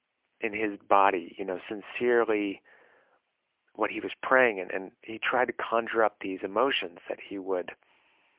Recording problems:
phone-call audio; poor line; nothing above 3 kHz

